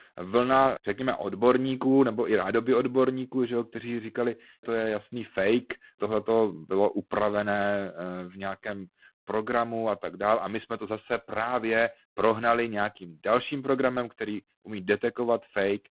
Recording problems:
phone-call audio; poor line; nothing above 4 kHz

